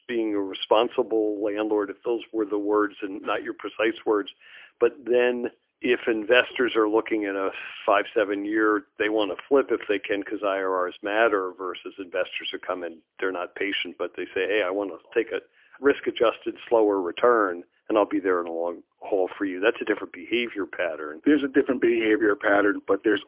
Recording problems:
phone-call audio; poor line; nothing above 3.5 kHz

